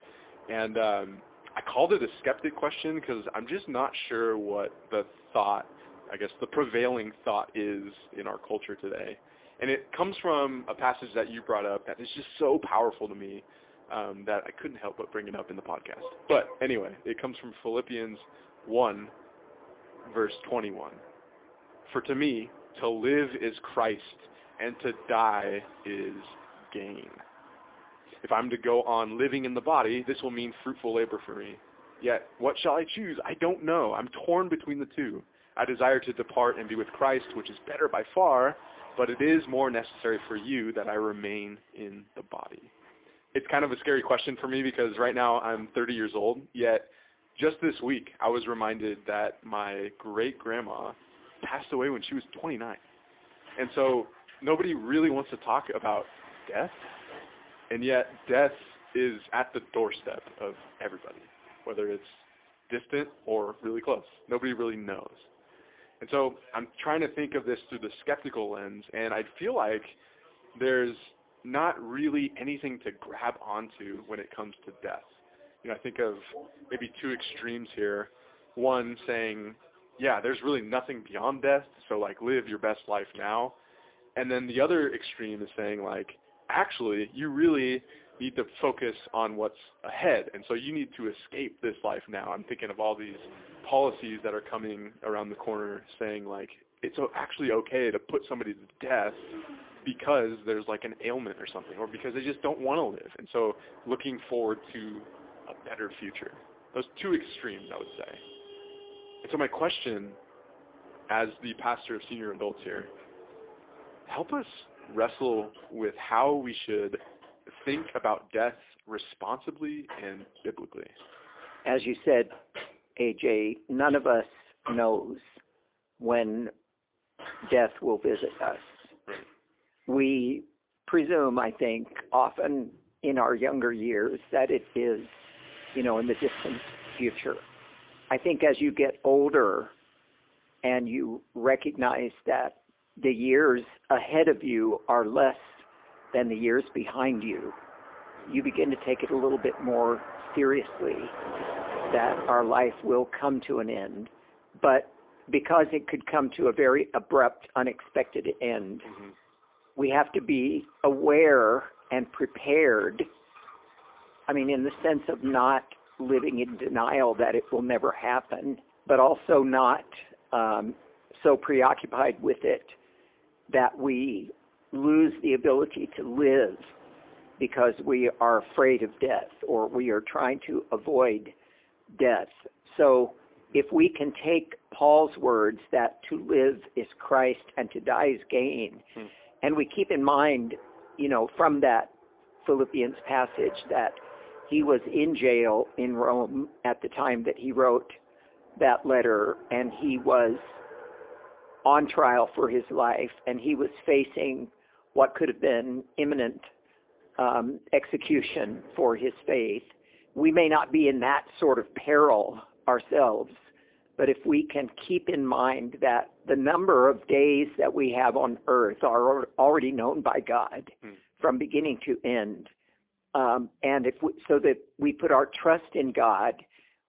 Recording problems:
phone-call audio; poor line
traffic noise; faint; throughout; 20 dB below the speech

